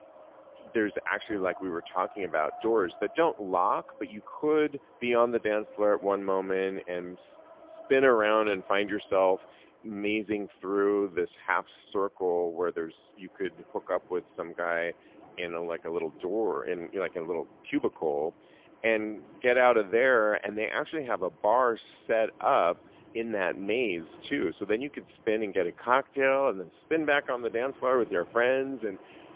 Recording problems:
phone-call audio; poor line; nothing above 3.5 kHz
wind in the background; faint; throughout; 25 dB below the speech

